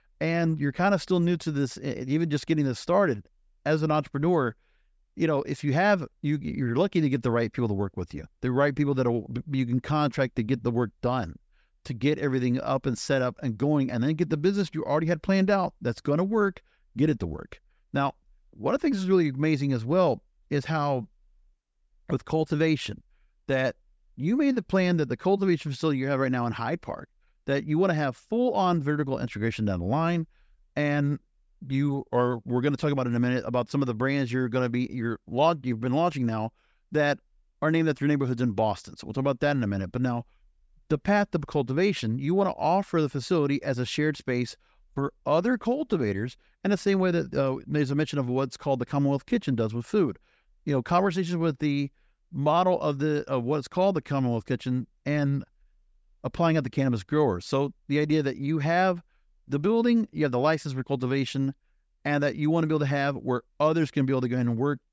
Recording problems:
high frequencies cut off; noticeable; nothing above 8 kHz

